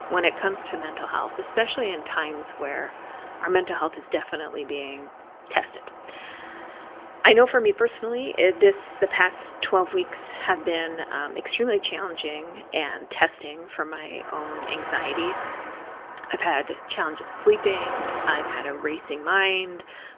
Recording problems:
phone-call audio; nothing above 3.5 kHz
traffic noise; noticeable; throughout; 15 dB below the speech

